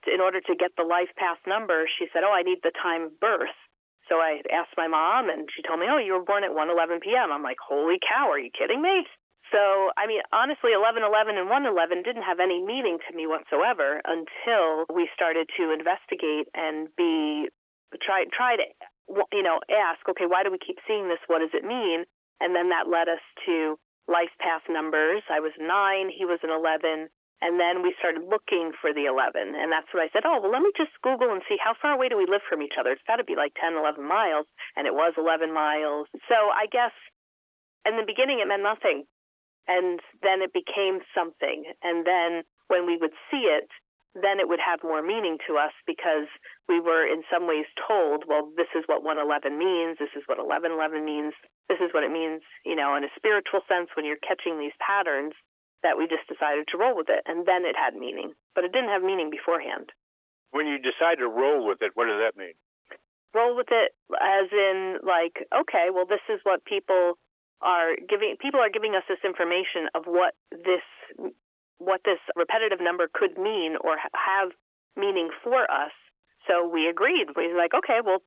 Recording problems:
phone-call audio; nothing above 3.5 kHz
distortion; slight; 10 dB below the speech

